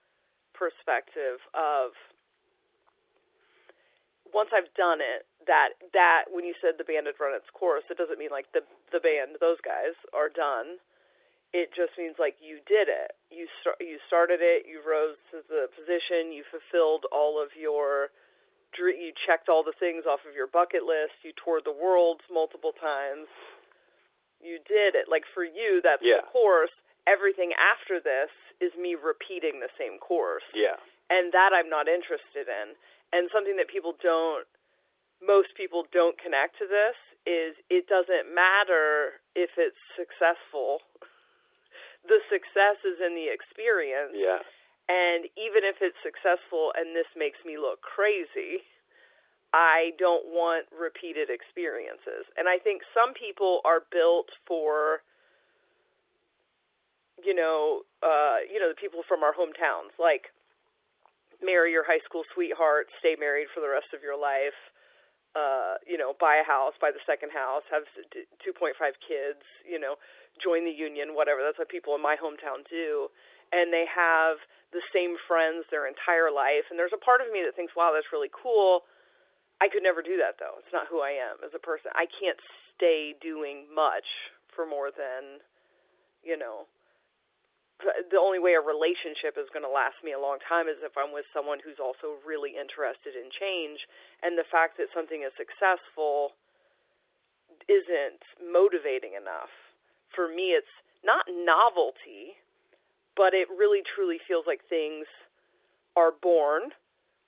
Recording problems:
phone-call audio; nothing above 3.5 kHz

